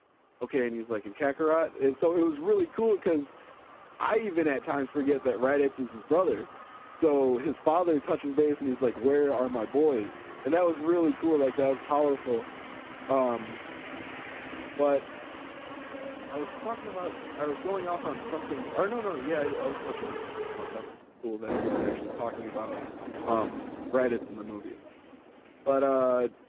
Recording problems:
phone-call audio; poor line
traffic noise; noticeable; throughout; 10 dB below the speech

